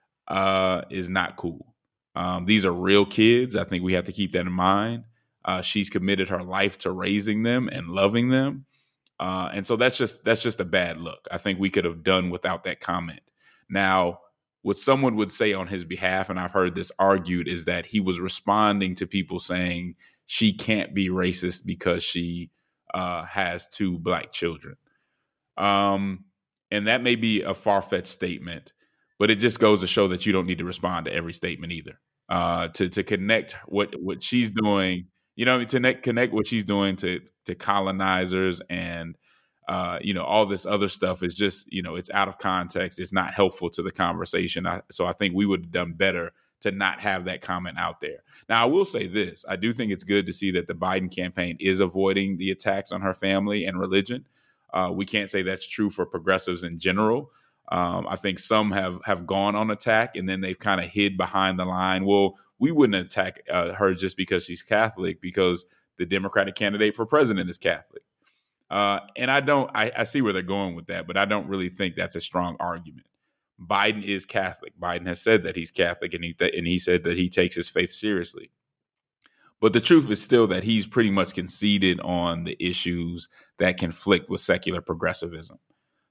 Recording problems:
high frequencies cut off; severe; nothing above 4 kHz

